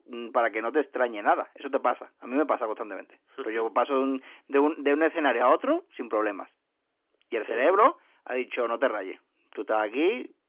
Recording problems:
phone-call audio

